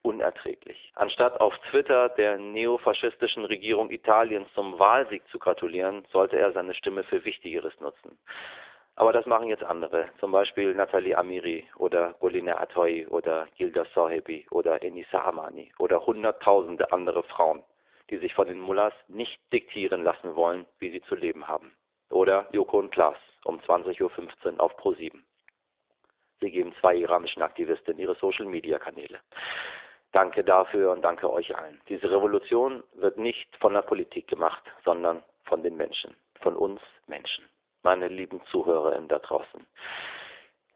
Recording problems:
phone-call audio; nothing above 3.5 kHz

